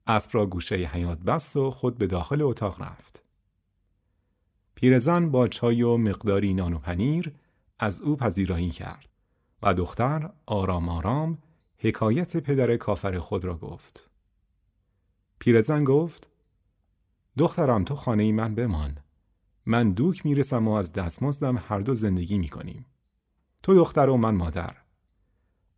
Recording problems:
high frequencies cut off; severe; nothing above 4 kHz

